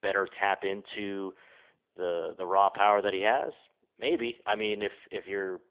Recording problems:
phone-call audio; poor line; nothing above 3.5 kHz

